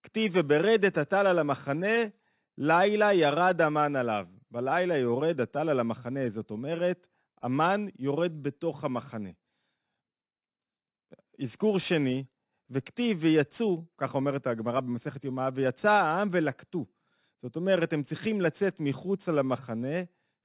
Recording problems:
high frequencies cut off; severe; nothing above 4 kHz

